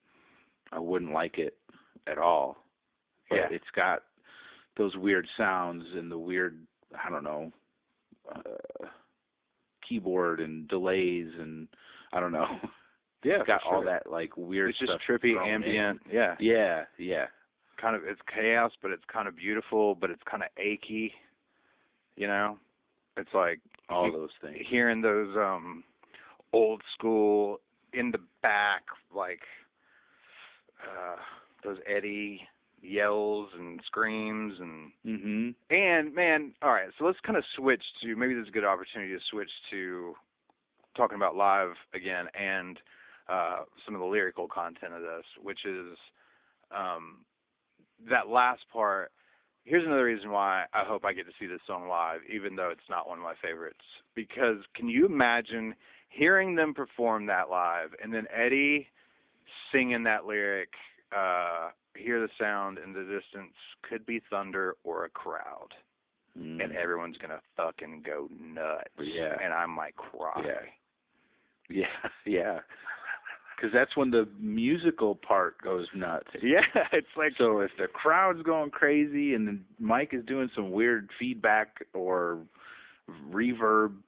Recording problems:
phone-call audio

